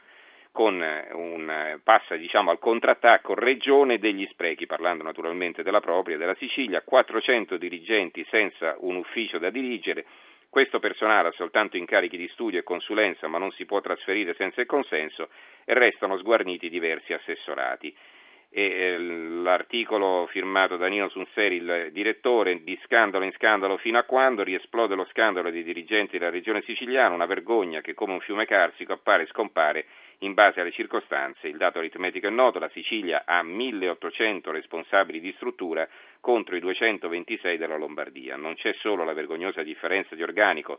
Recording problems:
phone-call audio; nothing above 3.5 kHz

